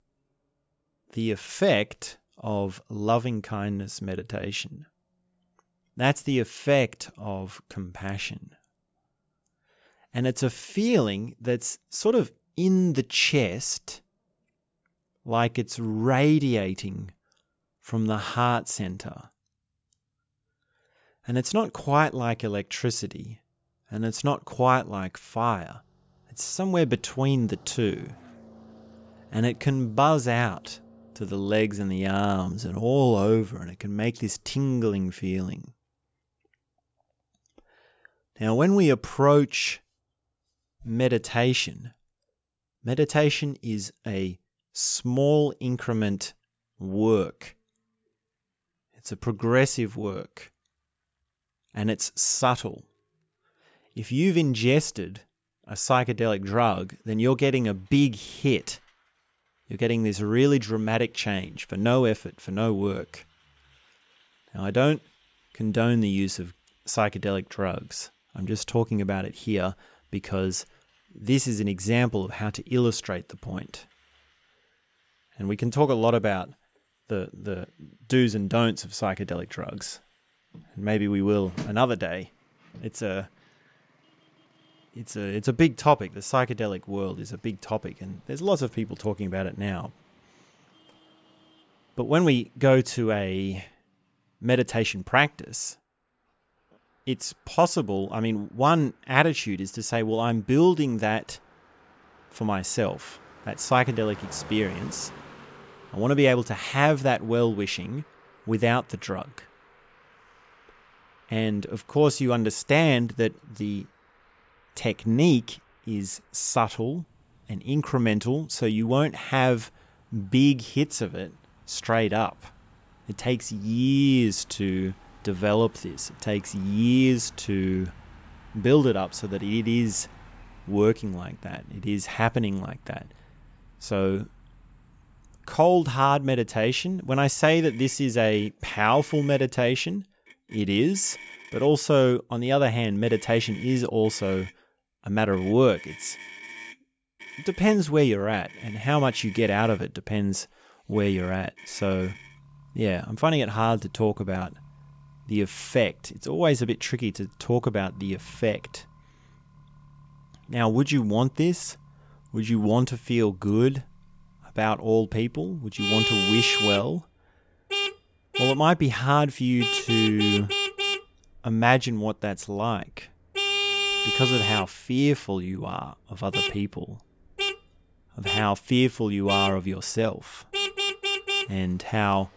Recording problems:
high frequencies cut off; noticeable; nothing above 8 kHz
traffic noise; loud; throughout; 4 dB below the speech

